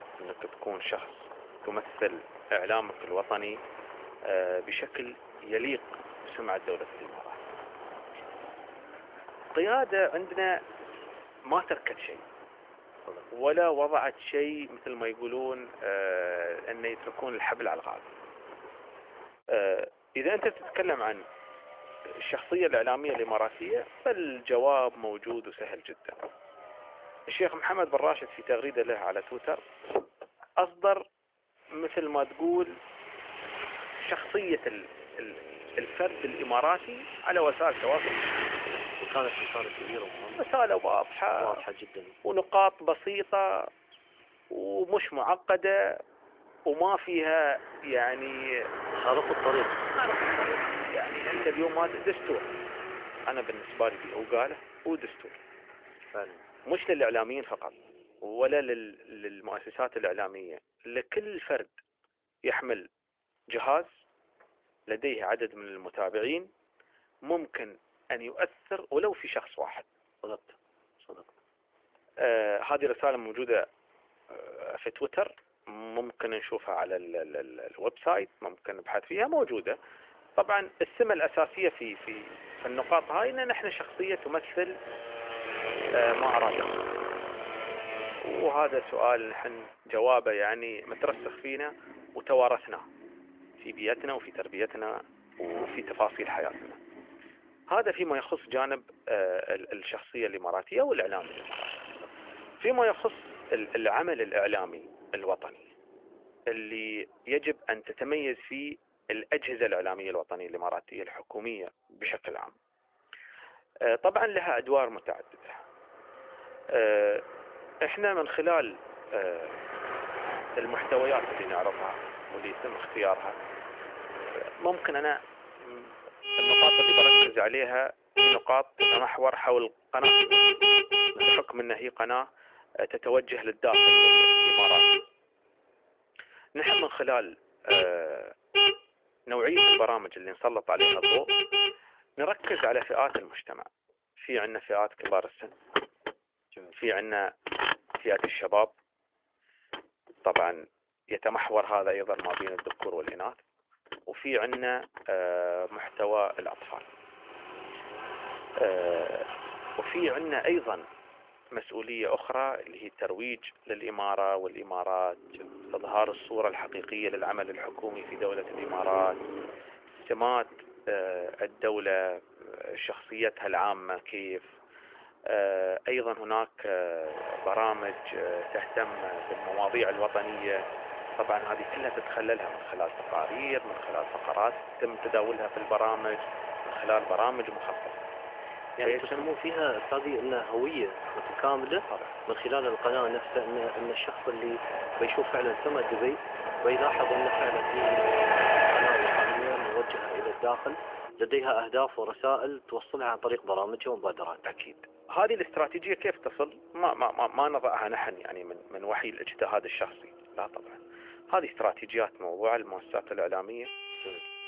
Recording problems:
phone-call audio; nothing above 3 kHz
traffic noise; very loud; throughout; 3 dB above the speech

